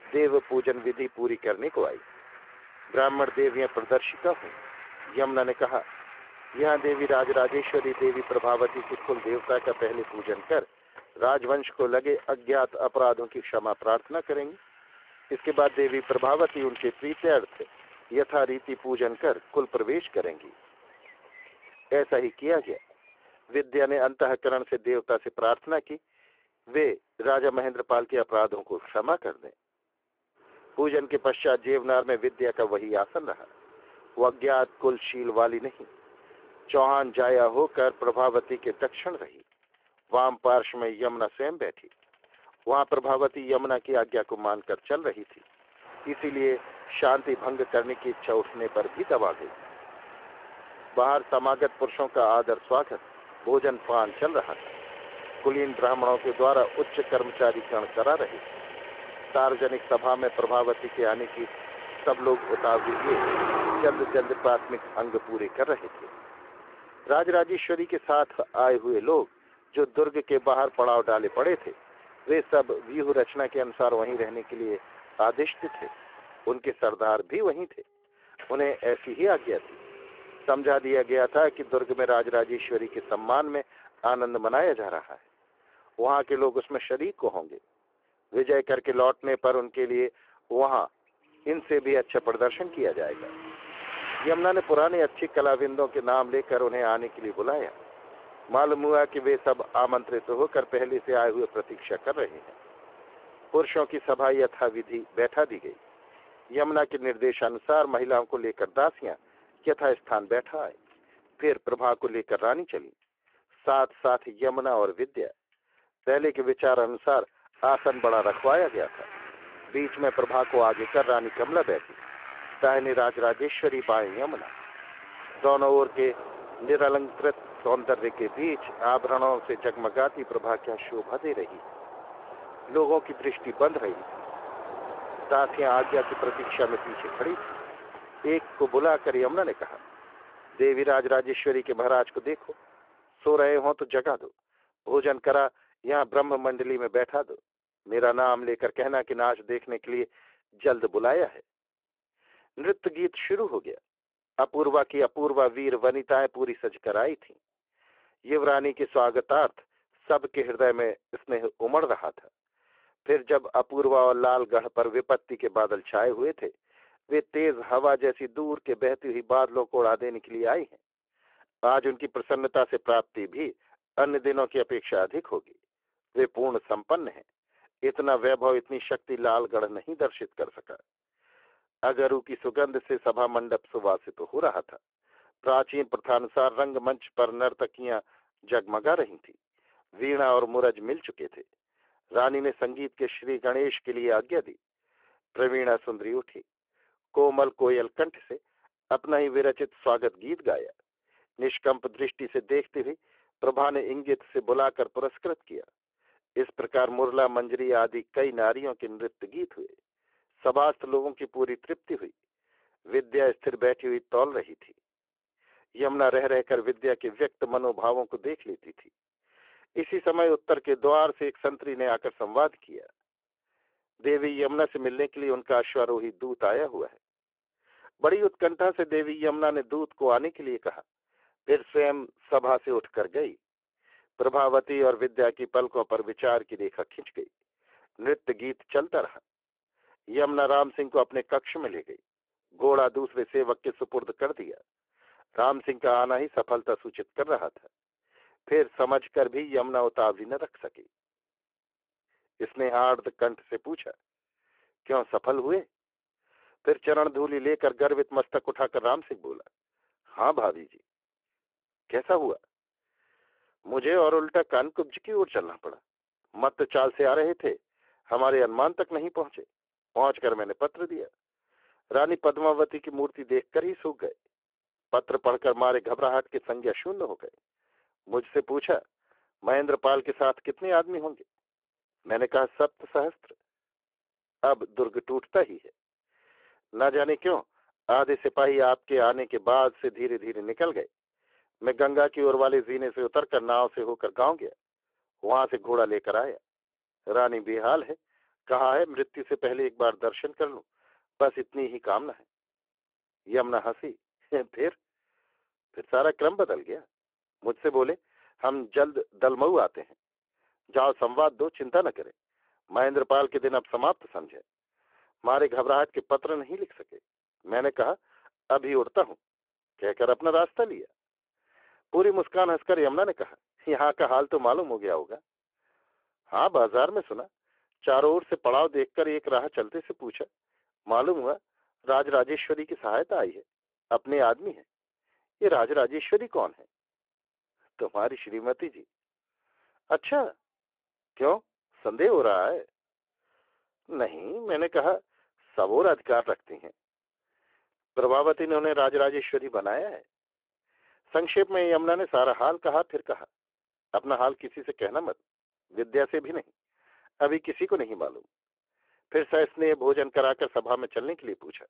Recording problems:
phone-call audio
traffic noise; noticeable; until 2:23; 15 dB below the speech

